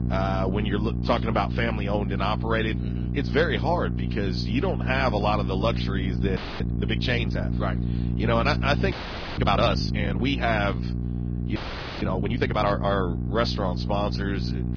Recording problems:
garbled, watery; badly
high frequencies cut off; noticeable; nothing above 5.5 kHz
electrical hum; noticeable; throughout; 60 Hz, 10 dB below the speech
audio freezing; at 6.5 s, at 9 s and at 12 s

